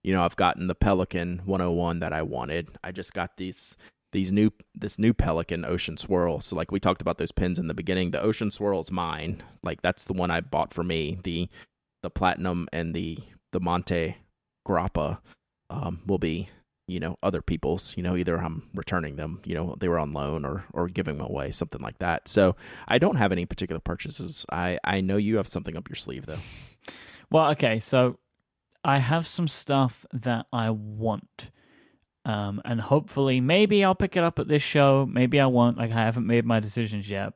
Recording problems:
high frequencies cut off; severe; nothing above 4 kHz

